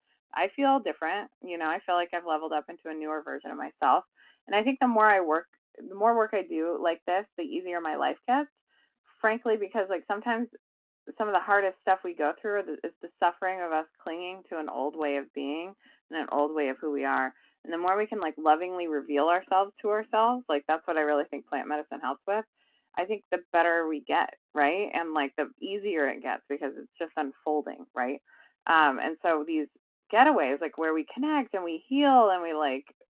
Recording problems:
phone-call audio

